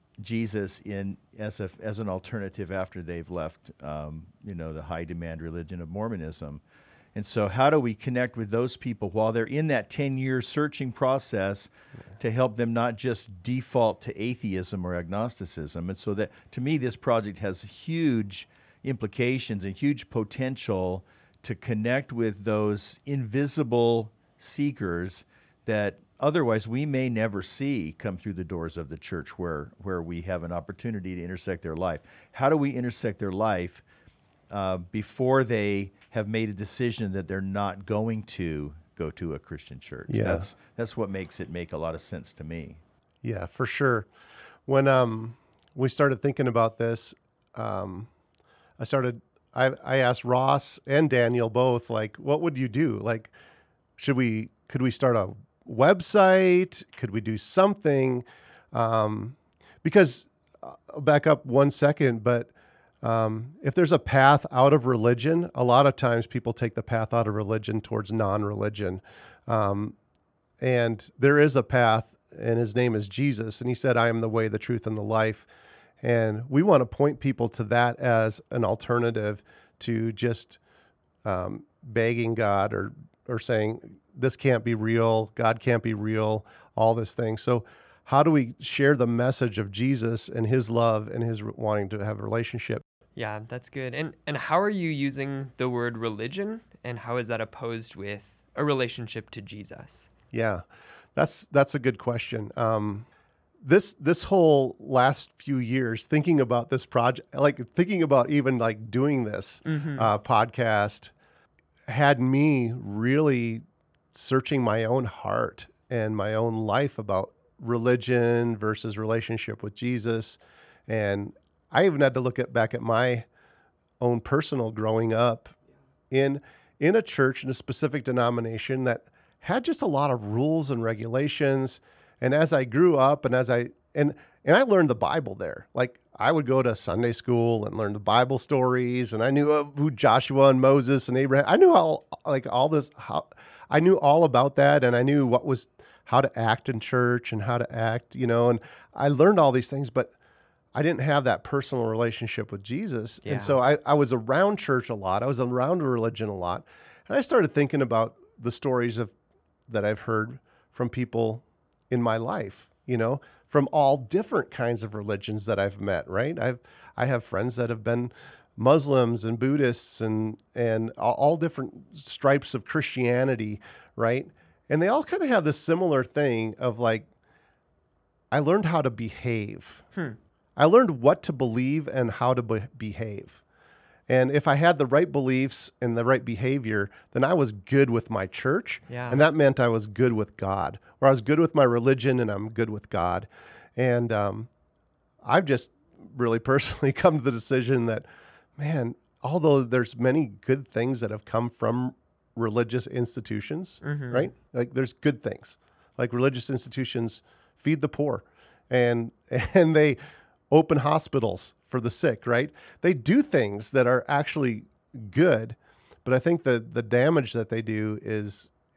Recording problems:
high frequencies cut off; severe; nothing above 4 kHz

